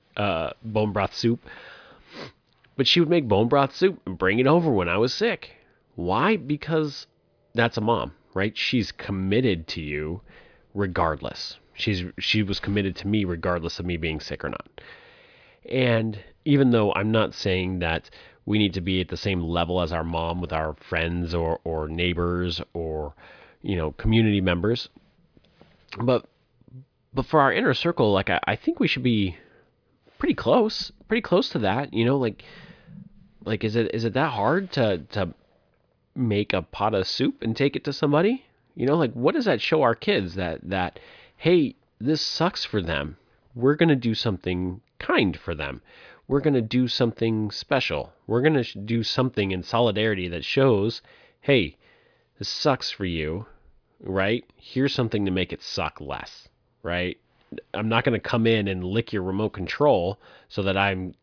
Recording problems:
high frequencies cut off; noticeable; nothing above 5.5 kHz

